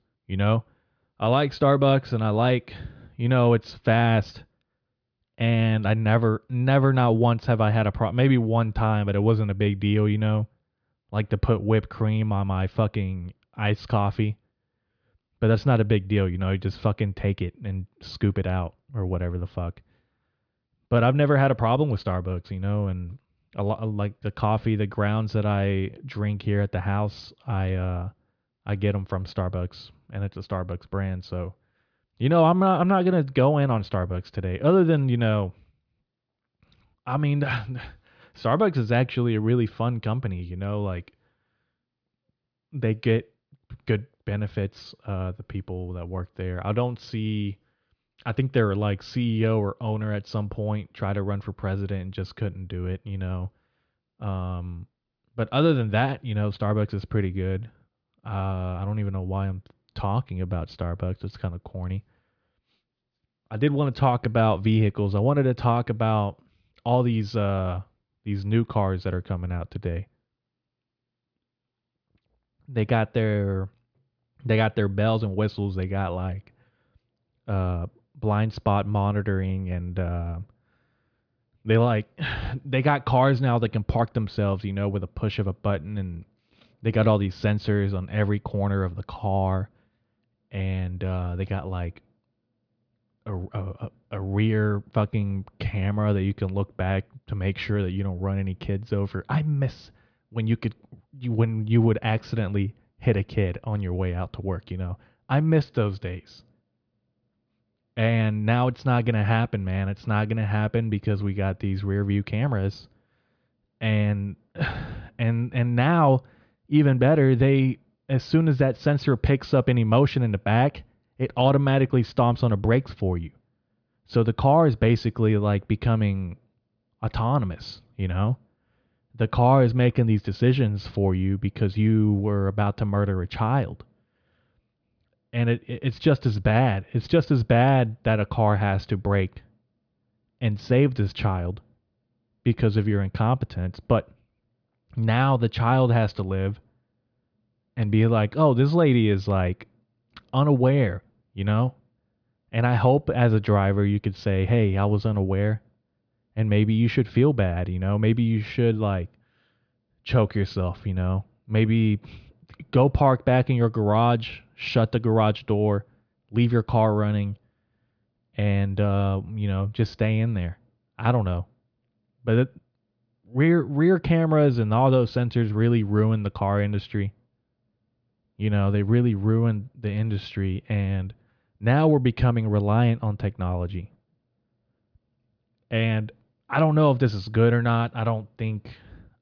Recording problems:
high frequencies cut off; noticeable; nothing above 5.5 kHz

